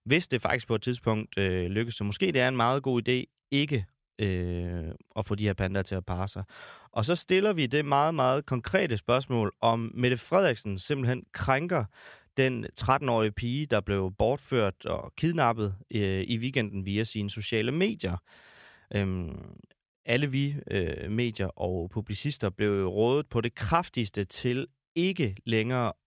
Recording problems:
high frequencies cut off; severe; nothing above 4 kHz

